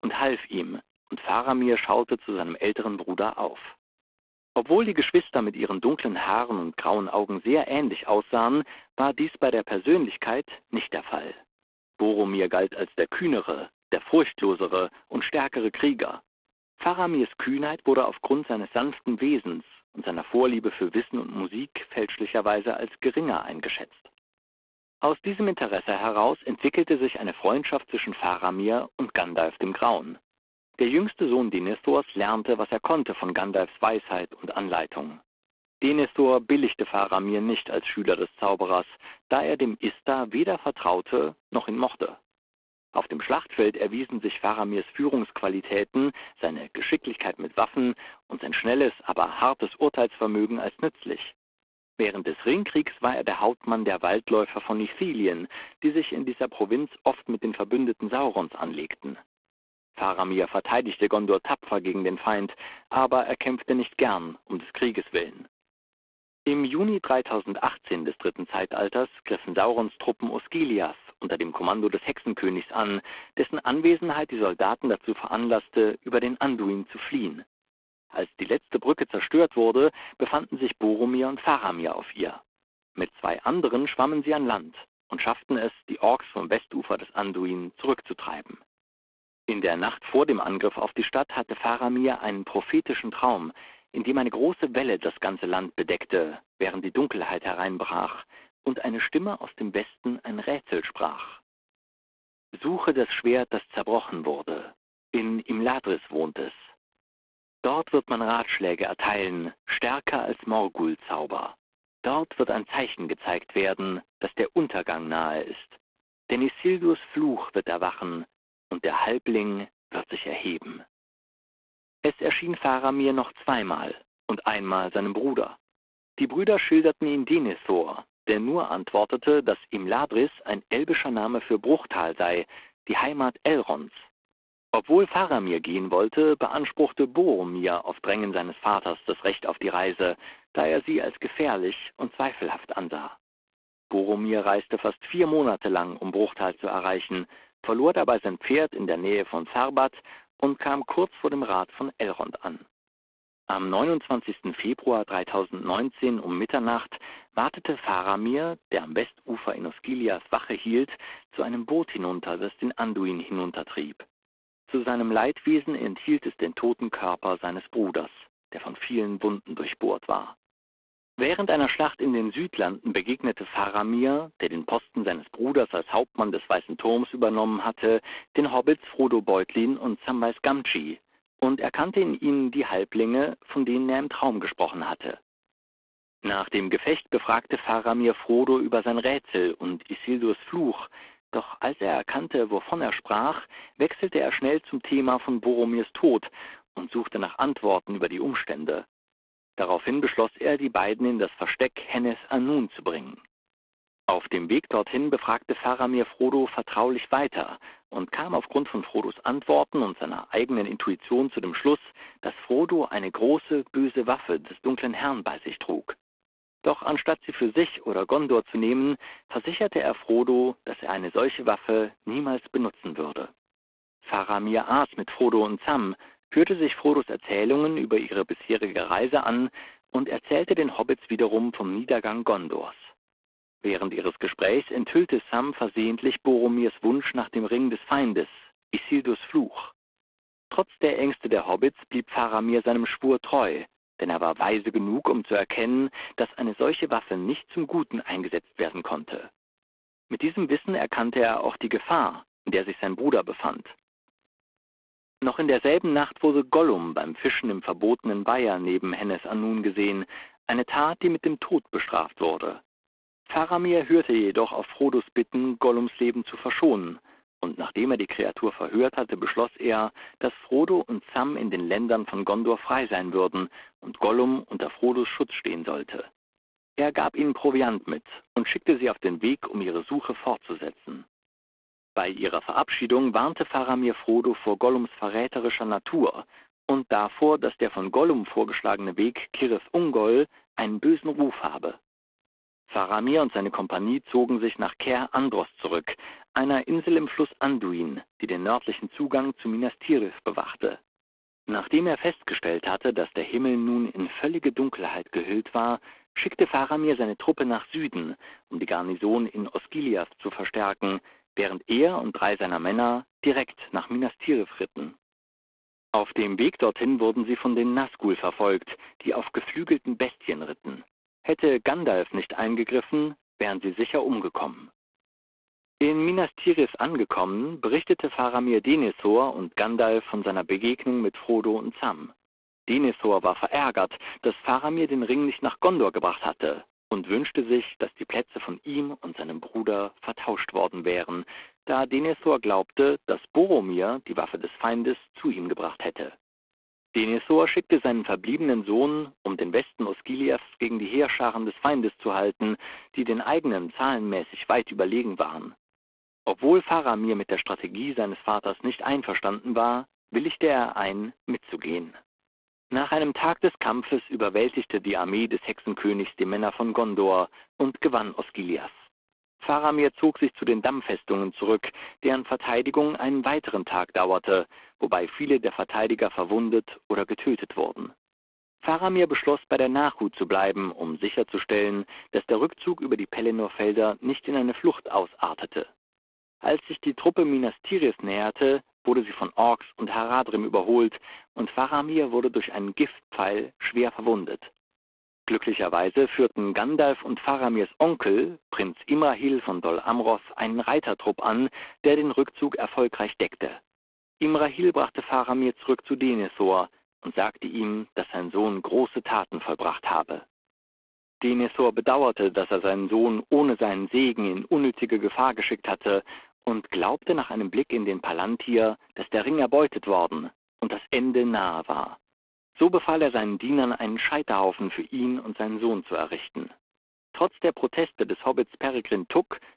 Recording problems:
phone-call audio; poor line

